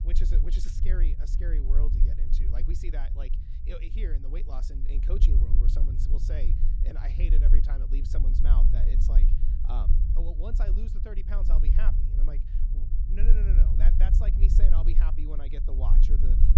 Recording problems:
high frequencies cut off; noticeable; nothing above 8 kHz
low rumble; loud; throughout; 3 dB below the speech

